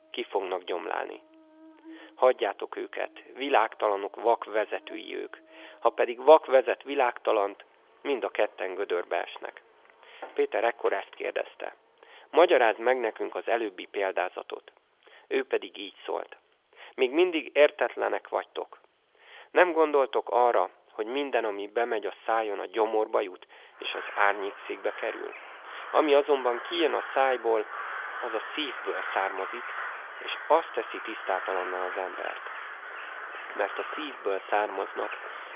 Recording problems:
phone-call audio; nothing above 3.5 kHz
animal sounds; noticeable; throughout; 10 dB below the speech

